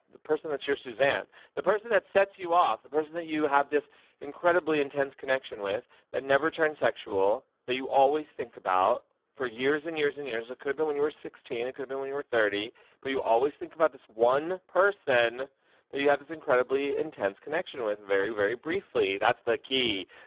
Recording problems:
phone-call audio; poor line; nothing above 3.5 kHz

